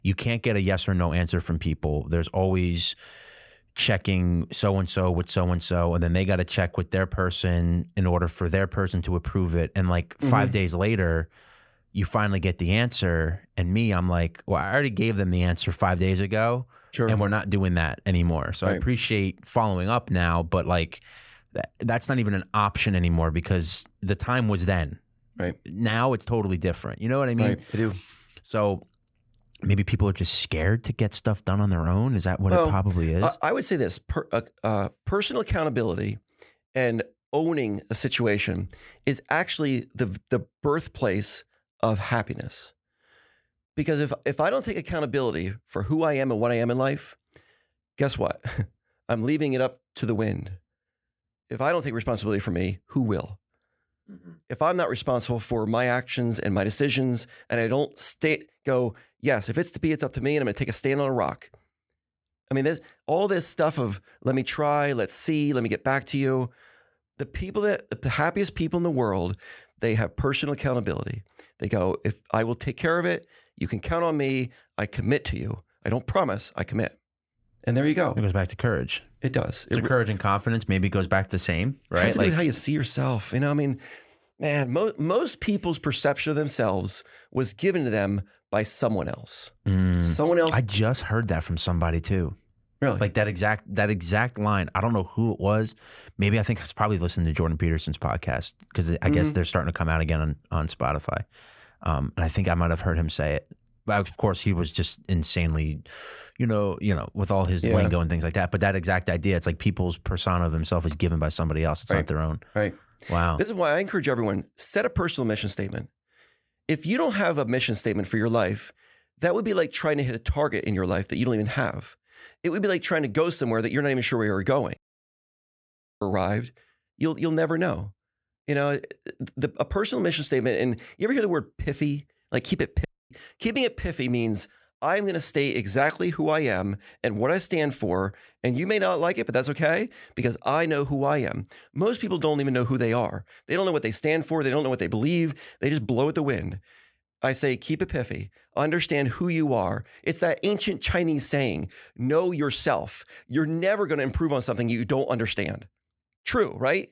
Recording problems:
high frequencies cut off; severe; nothing above 4 kHz
audio cutting out; at 2:05 for 1 s and at 2:13

